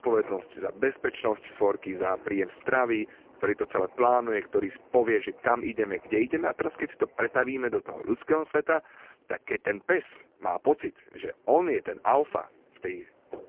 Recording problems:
phone-call audio; poor line
wind in the background; faint; throughout; 25 dB below the speech

